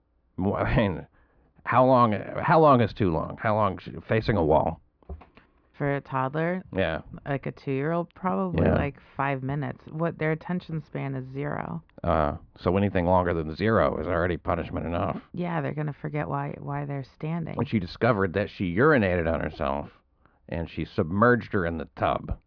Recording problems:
muffled; very; fading above 1.5 kHz
high frequencies cut off; noticeable; nothing above 5.5 kHz

